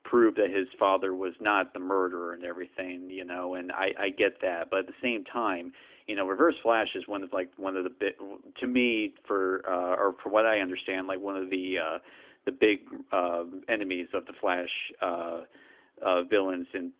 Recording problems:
phone-call audio; nothing above 3.5 kHz

